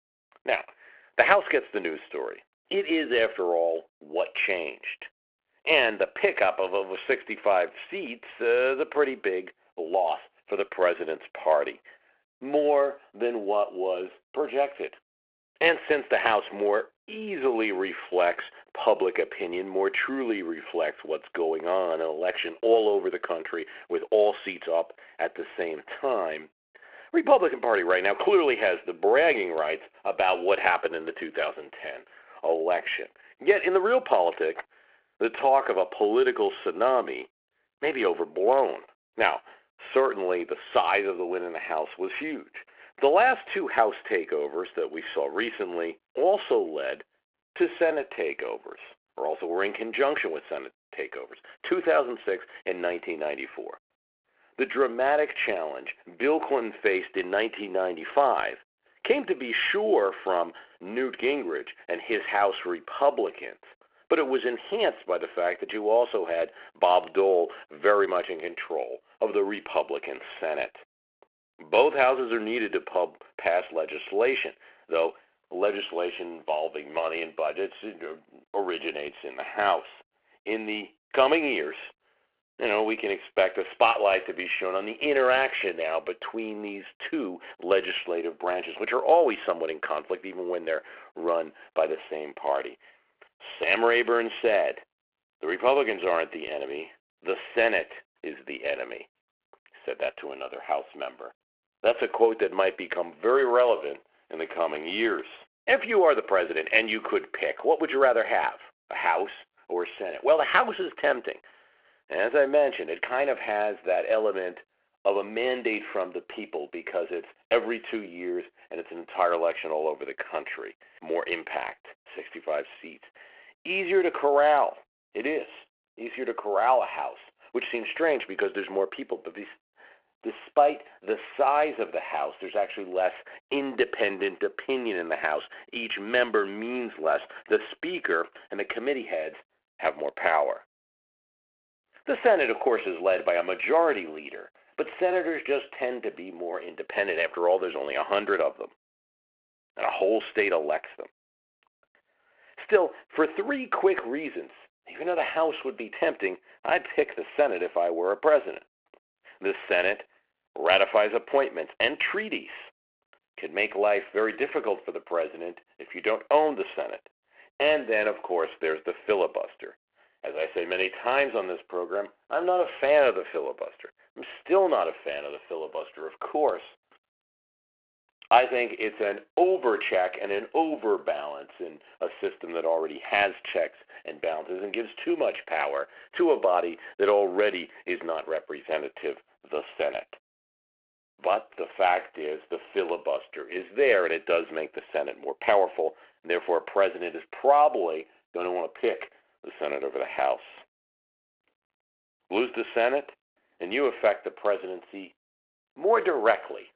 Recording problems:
phone-call audio

